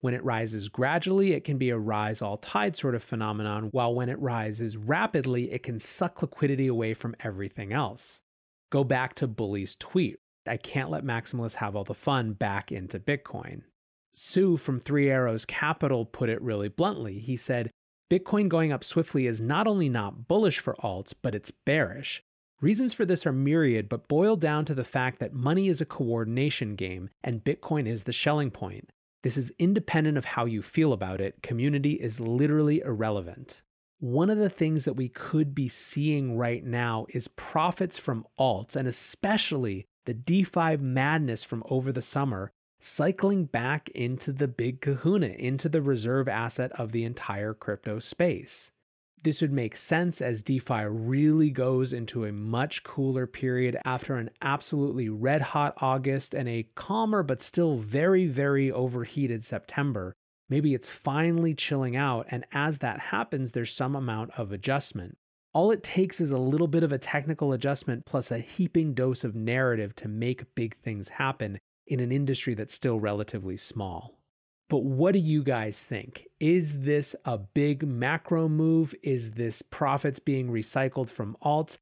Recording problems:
high frequencies cut off; severe; nothing above 4 kHz

